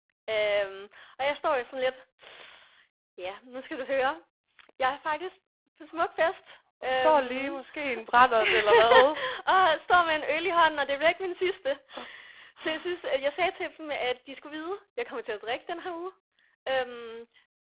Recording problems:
phone-call audio; poor line

